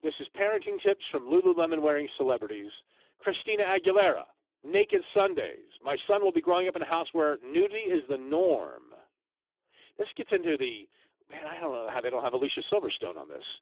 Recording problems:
phone-call audio; poor line; nothing above 3.5 kHz

